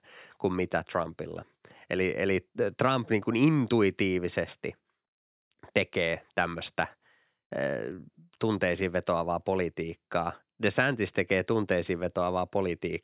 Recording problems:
high frequencies cut off; severe; nothing above 4 kHz

